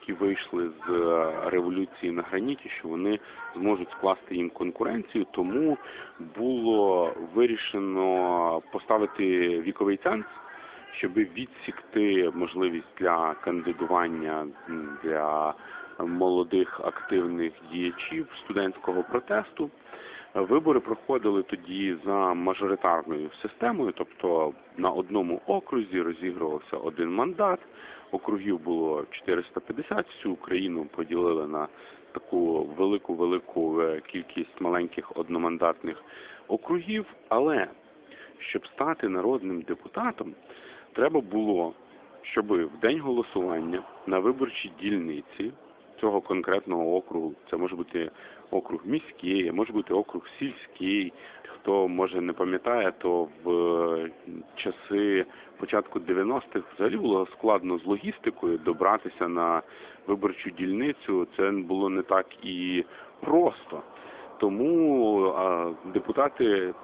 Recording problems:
phone-call audio; nothing above 3.5 kHz
animal sounds; noticeable; throughout; 20 dB below the speech
murmuring crowd; faint; throughout; 25 dB below the speech

